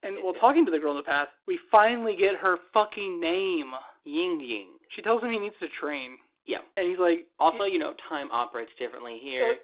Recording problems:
phone-call audio

